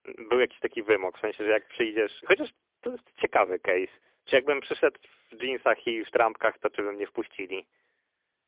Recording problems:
phone-call audio; poor line; nothing above 3.5 kHz

